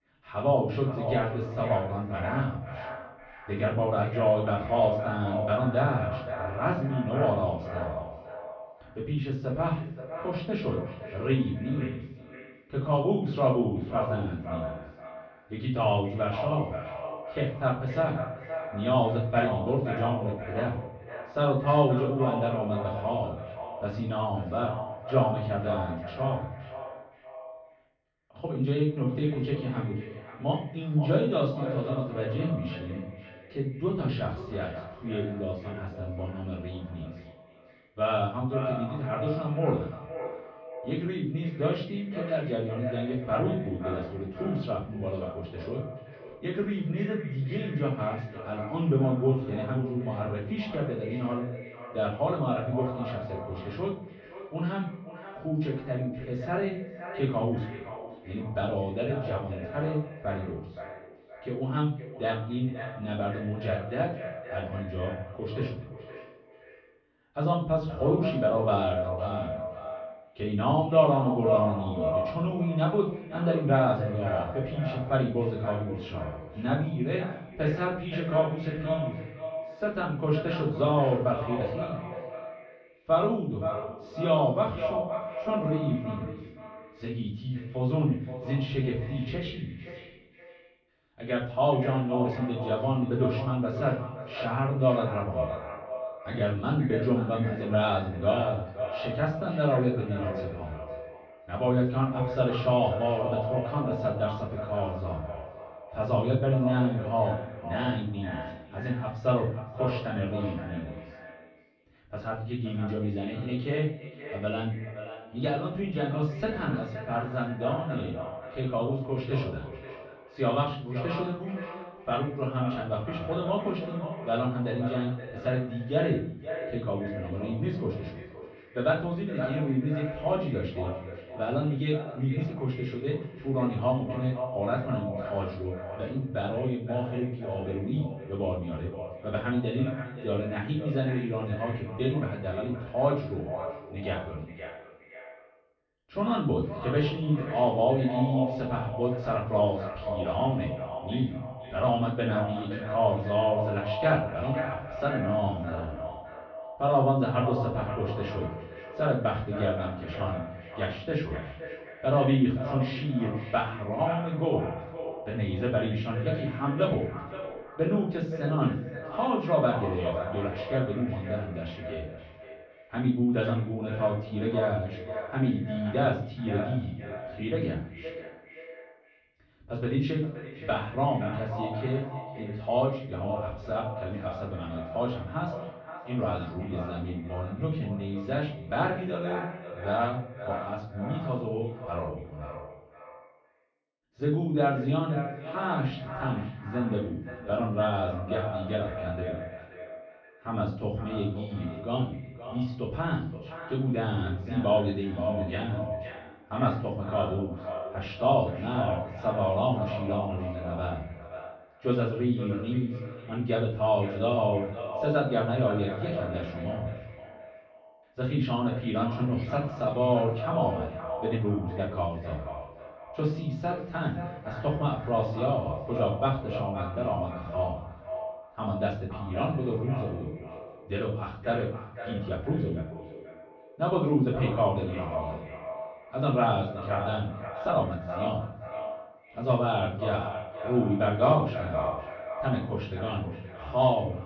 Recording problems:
echo of what is said; strong; throughout; 520 ms later, 9 dB below the speech
off-mic speech; far
muffled; very; fading above 3.5 kHz
room echo; slight; dies away in 0.6 s
high frequencies cut off; slight; nothing above 8 kHz
uneven, jittery; strongly; from 28 s to 3:58

